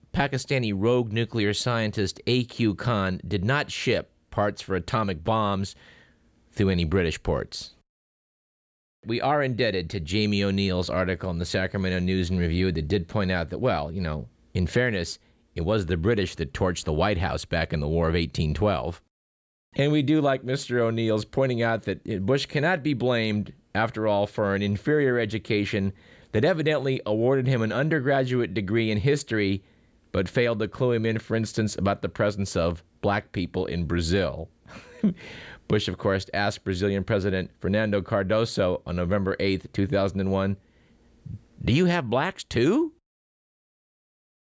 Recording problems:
high frequencies cut off; noticeable; nothing above 8 kHz

